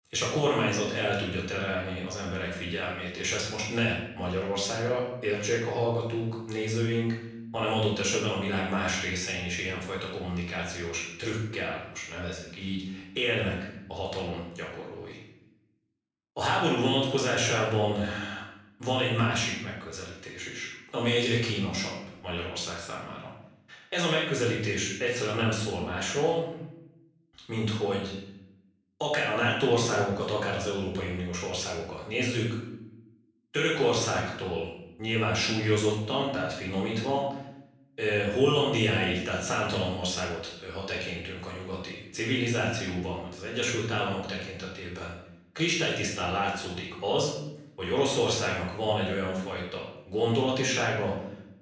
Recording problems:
off-mic speech; far
room echo; noticeable; dies away in 0.7 s
high frequencies cut off; noticeable; nothing above 8 kHz

